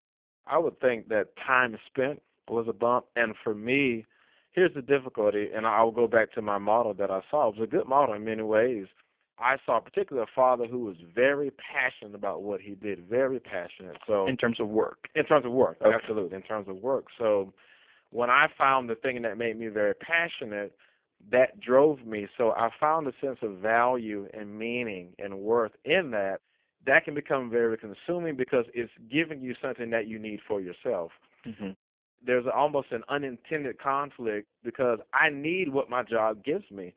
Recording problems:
phone-call audio; poor line

